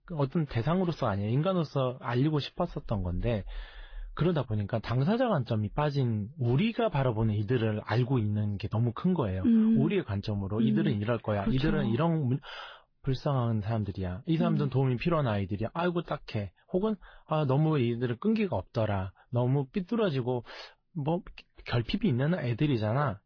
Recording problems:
garbled, watery; slightly; nothing above 5.5 kHz
high frequencies cut off; slight

